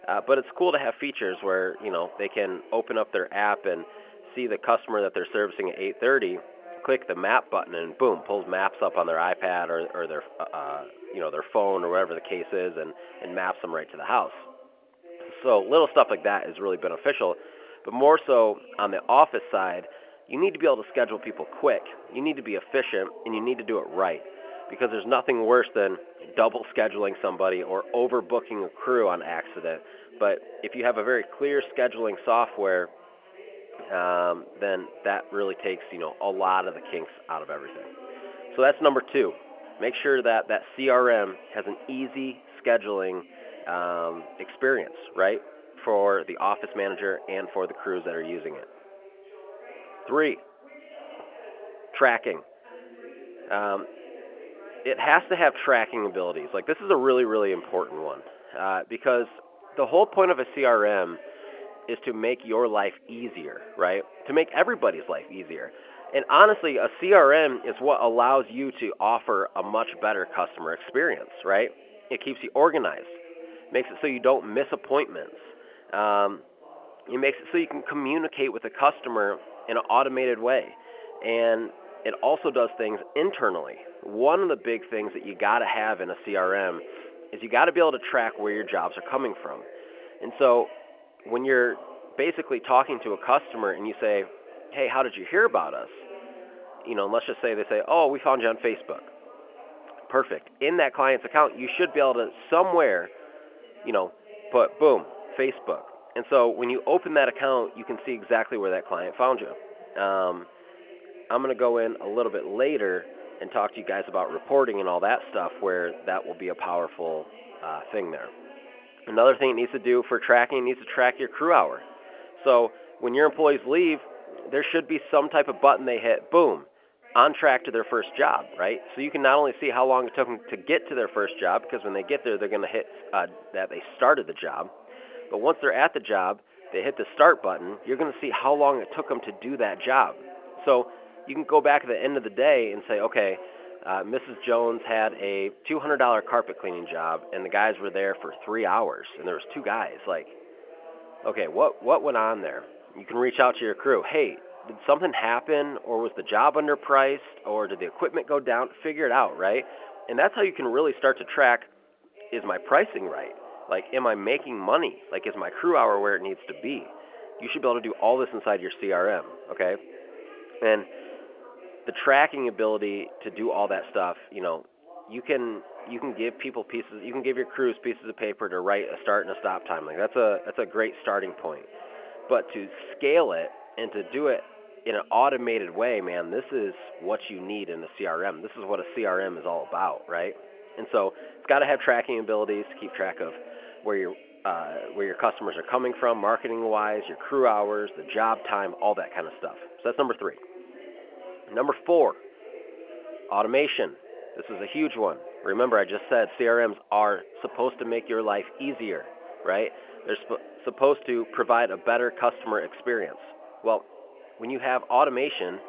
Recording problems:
phone-call audio
background chatter; faint; throughout; 2 voices, 20 dB below the speech

